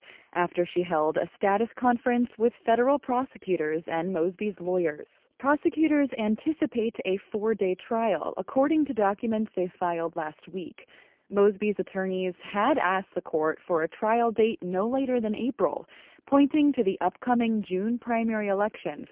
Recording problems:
phone-call audio; poor line; nothing above 3 kHz

